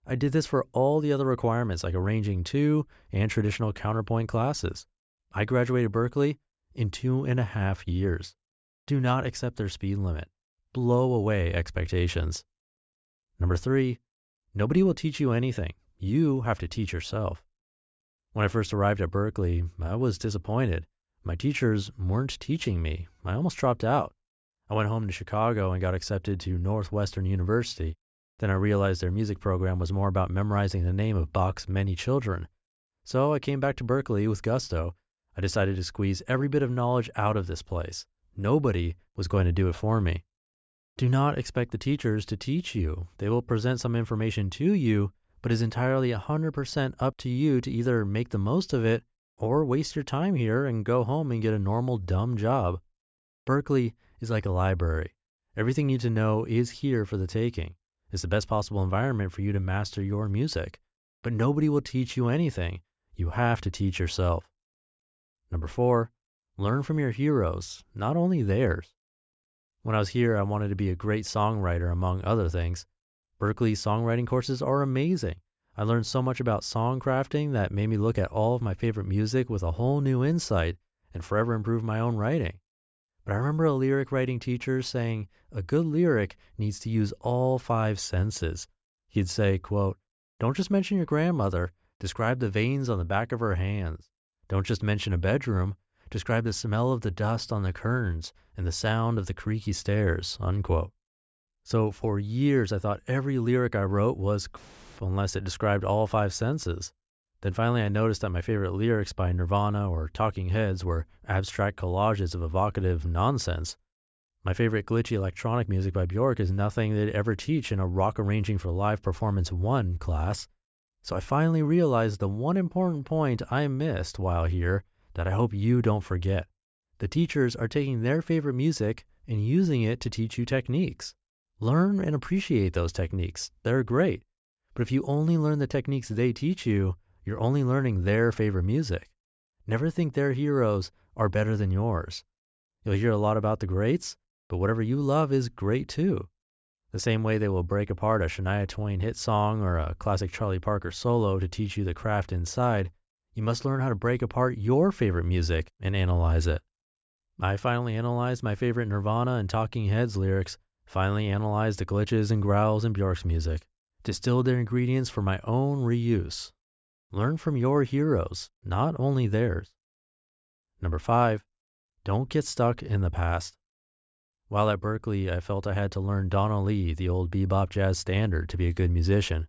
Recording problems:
high frequencies cut off; noticeable; nothing above 8 kHz

